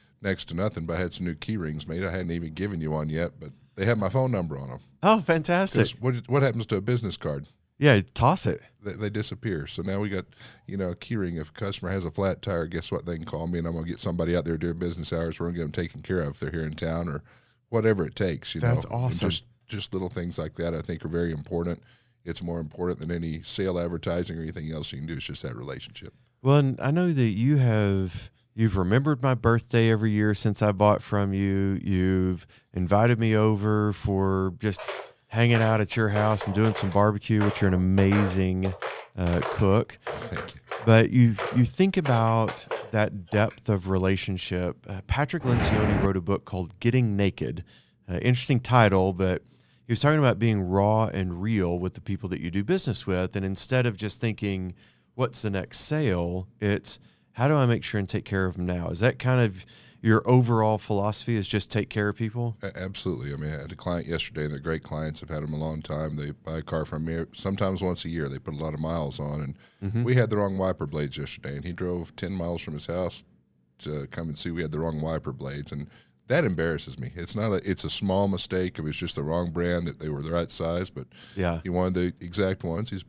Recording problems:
high frequencies cut off; severe; nothing above 4 kHz
footsteps; noticeable; from 35 to 44 s; peak 5 dB below the speech
footsteps; loud; at 45 s; peak 1 dB above the speech

